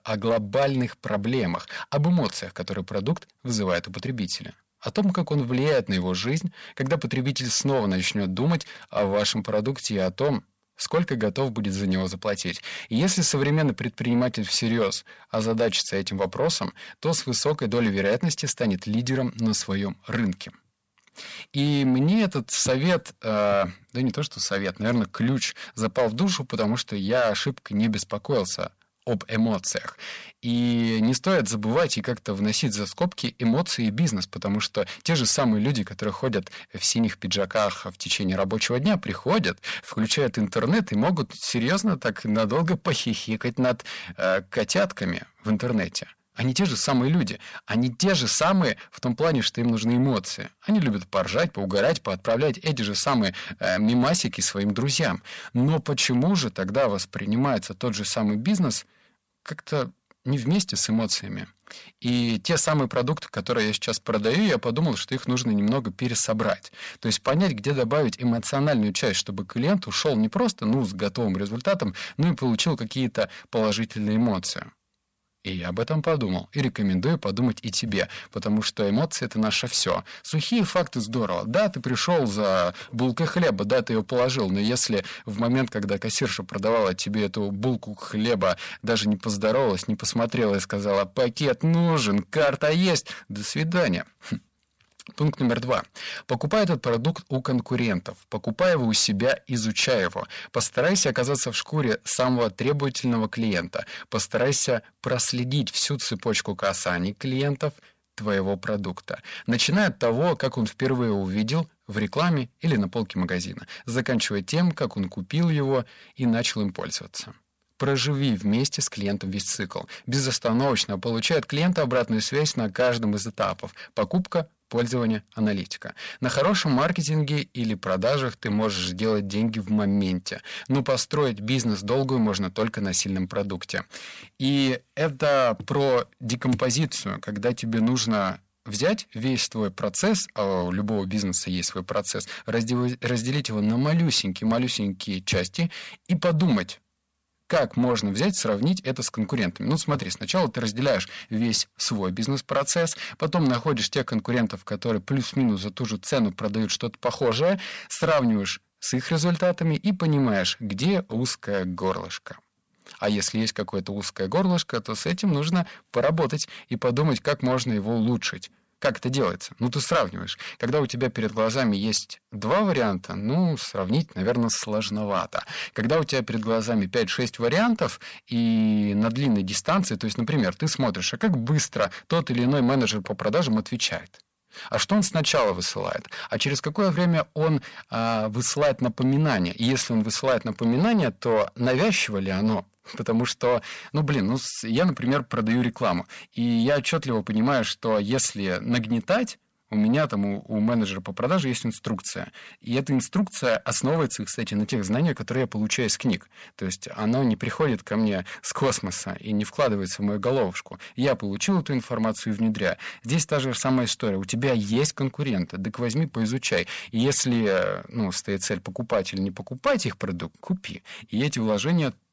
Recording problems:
high frequencies cut off; noticeable; nothing above 8 kHz
distortion; slight; 10 dB below the speech

